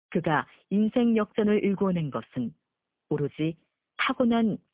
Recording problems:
phone-call audio; poor line

